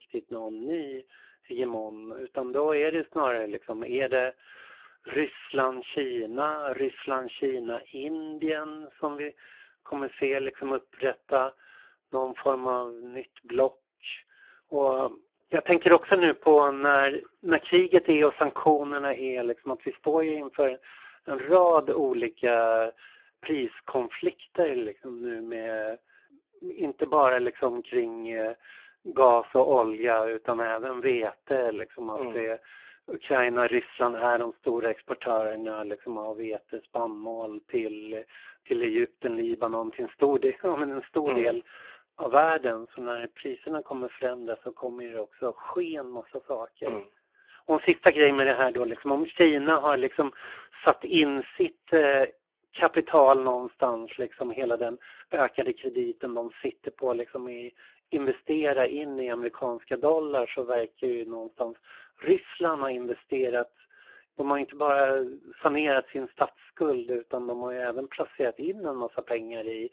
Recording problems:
phone-call audio; poor line

